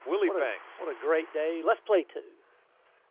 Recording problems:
phone-call audio; nothing above 3.5 kHz
traffic noise; faint; throughout; 20 dB below the speech

